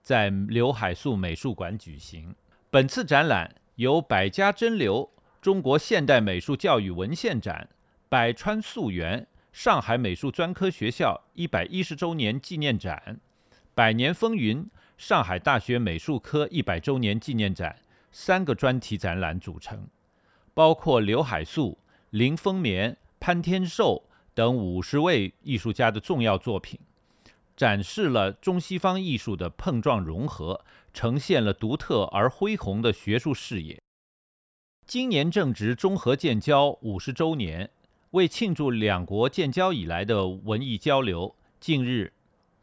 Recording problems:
high frequencies cut off; noticeable; nothing above 8 kHz

